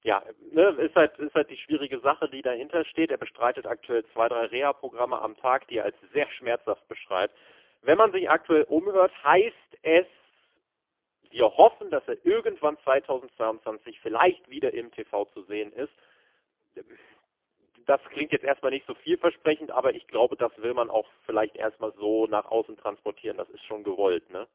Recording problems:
phone-call audio; poor line; nothing above 3.5 kHz

